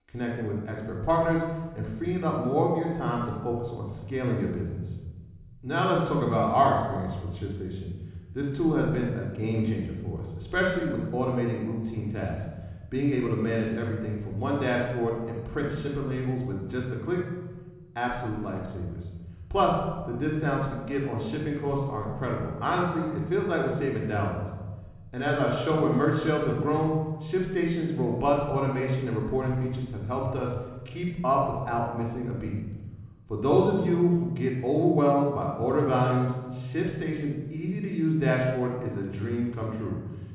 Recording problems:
off-mic speech; far
high frequencies cut off; severe; nothing above 4 kHz
room echo; noticeable; dies away in 1.3 s

